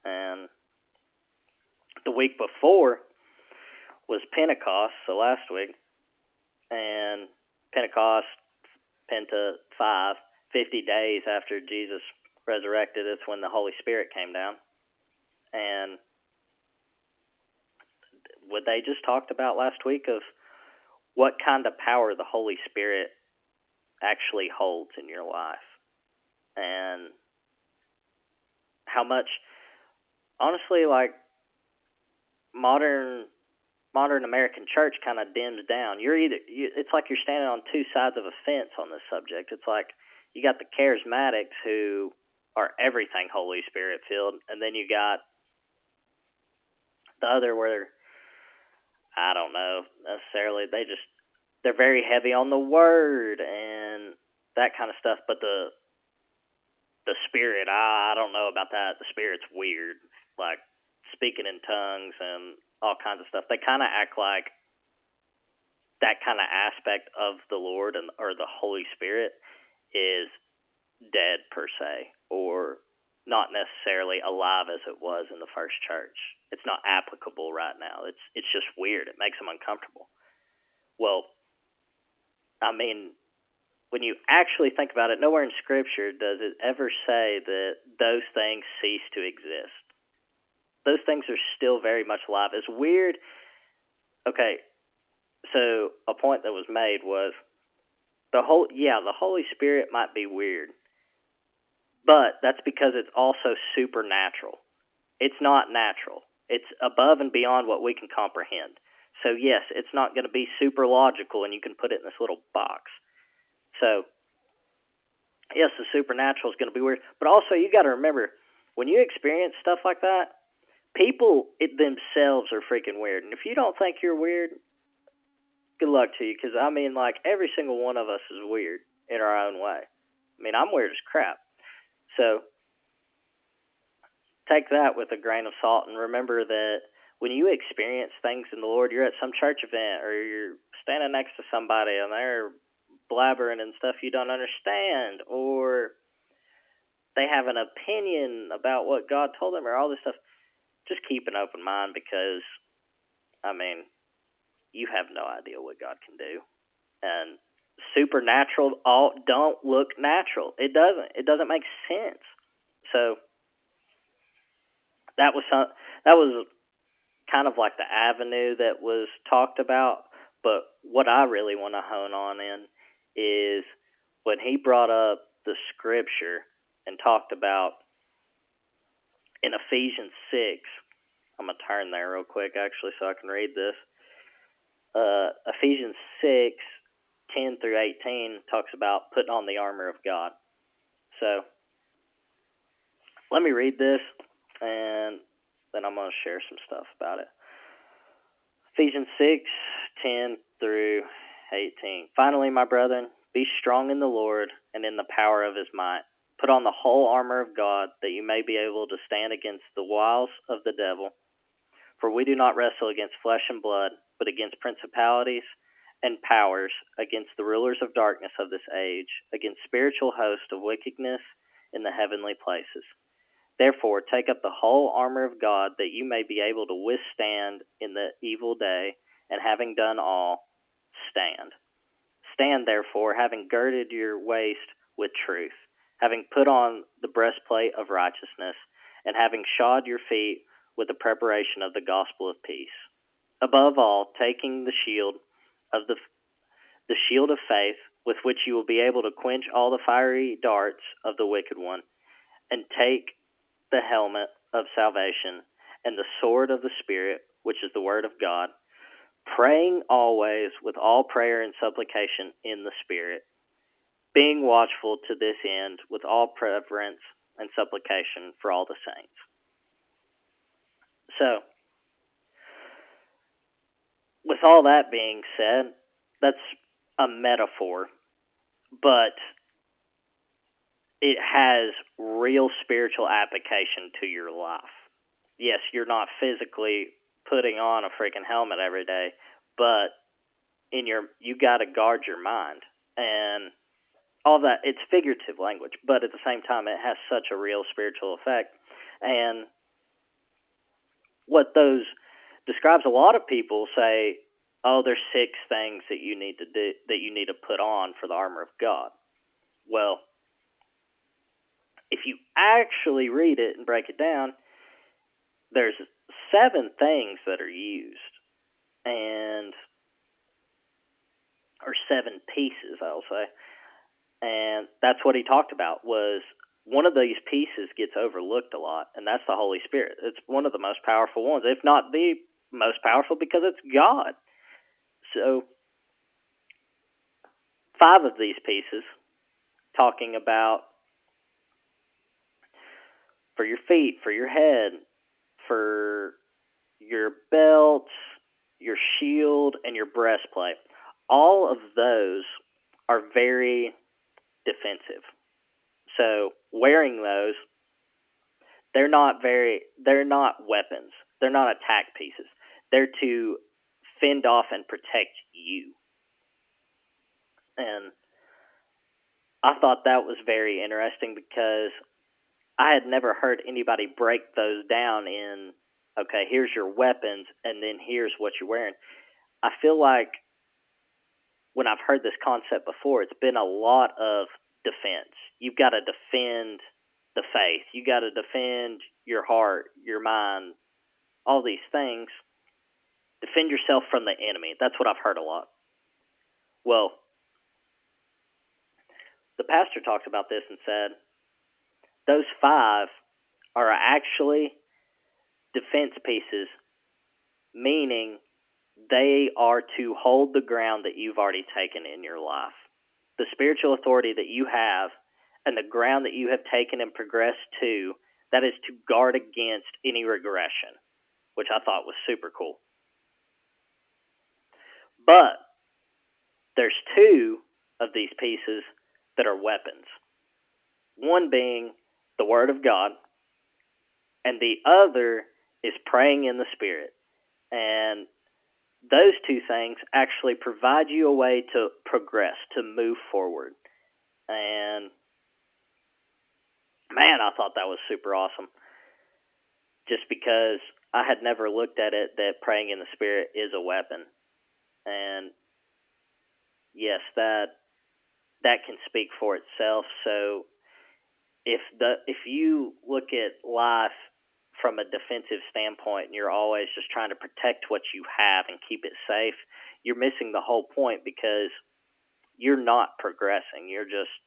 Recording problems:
phone-call audio; nothing above 3 kHz

